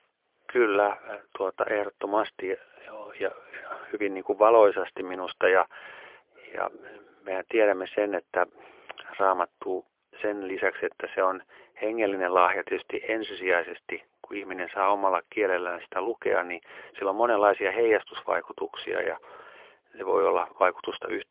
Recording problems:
phone-call audio; poor line; nothing above 3.5 kHz

